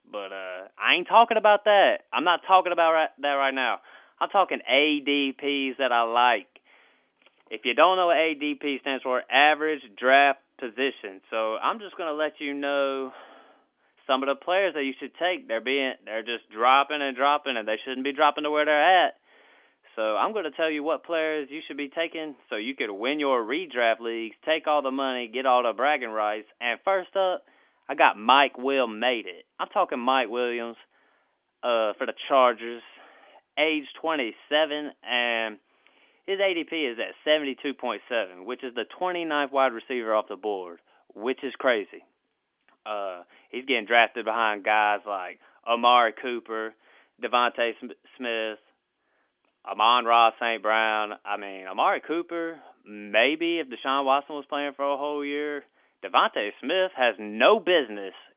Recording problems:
phone-call audio; nothing above 3.5 kHz

